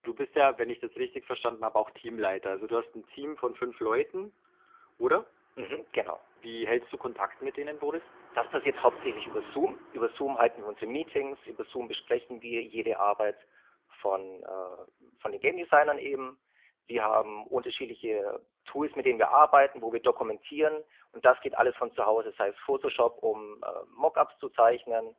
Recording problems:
phone-call audio; poor line; nothing above 3.5 kHz
traffic noise; faint; throughout; 25 dB below the speech

